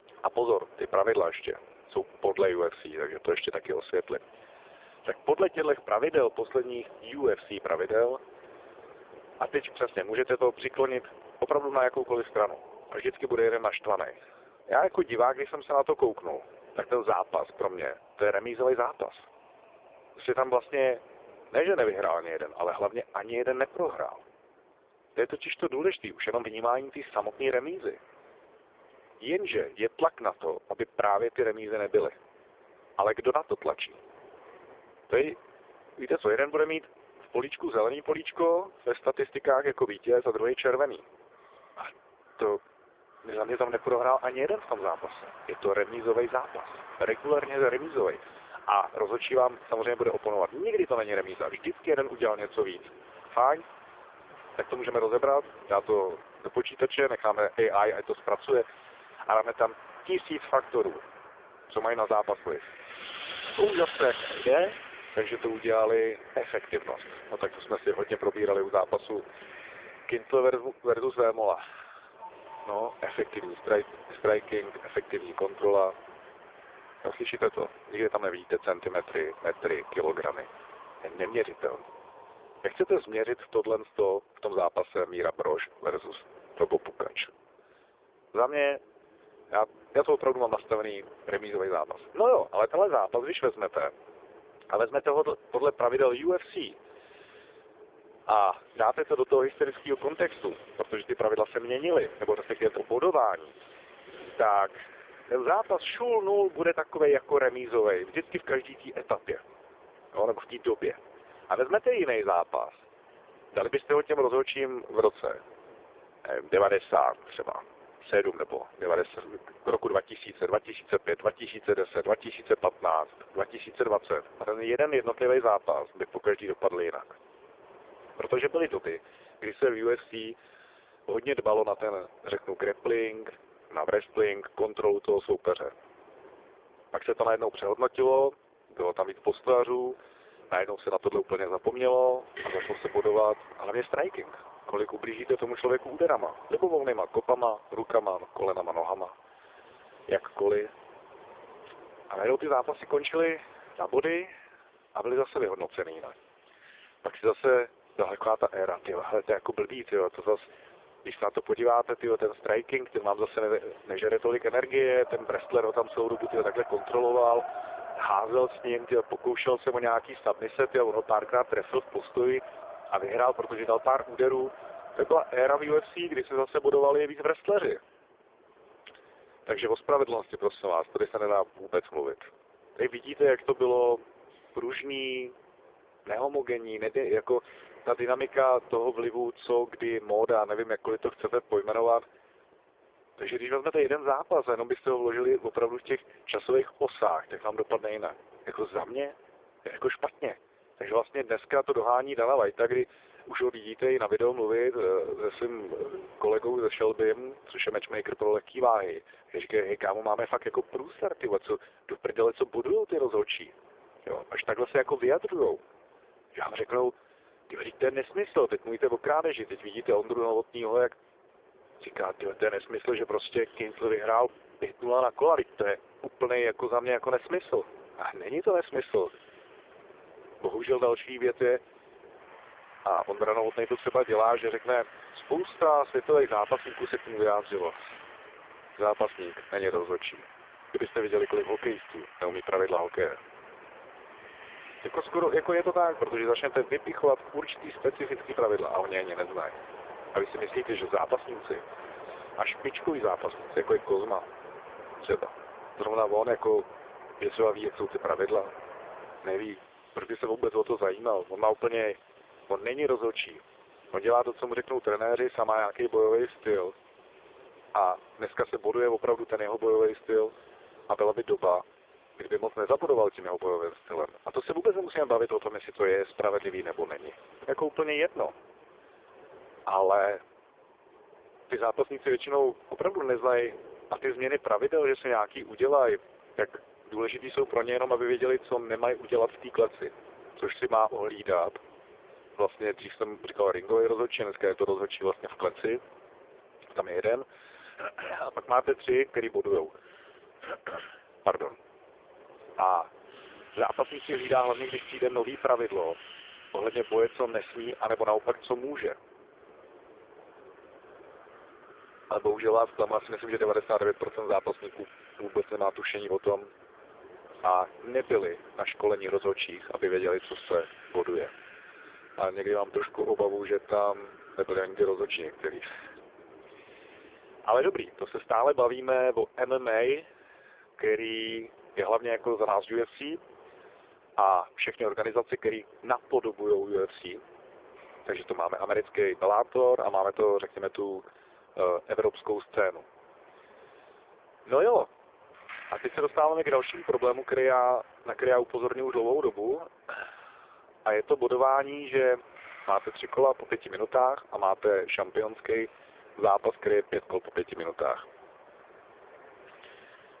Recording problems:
phone-call audio; poor line
wind in the background; faint; throughout; 20 dB below the speech

